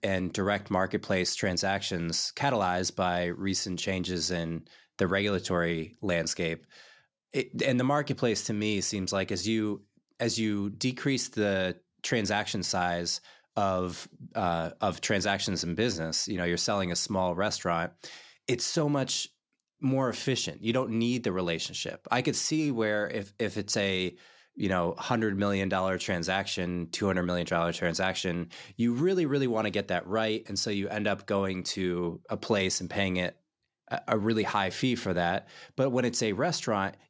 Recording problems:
high frequencies cut off; noticeable; nothing above 8 kHz

